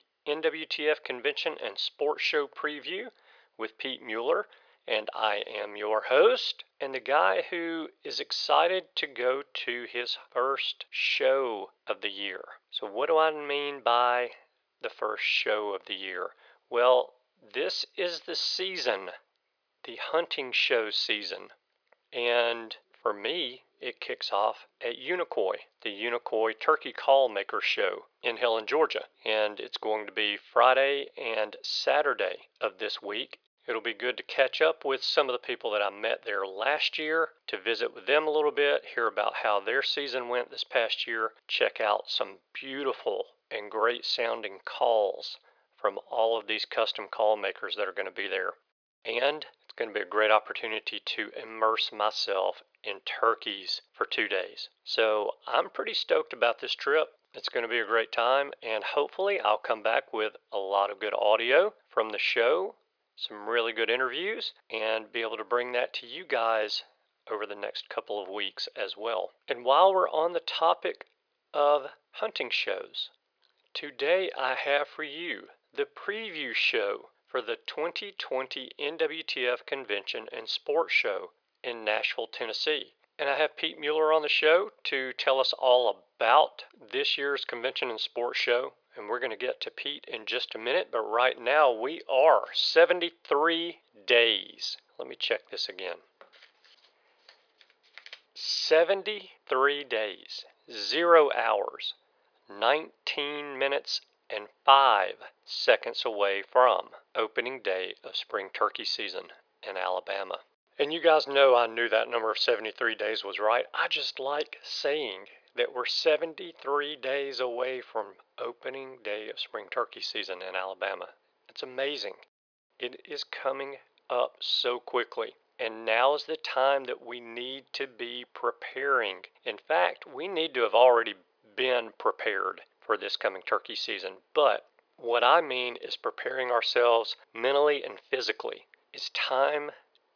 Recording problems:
thin; very; fading below 500 Hz
high frequencies cut off; noticeable; nothing above 5.5 kHz

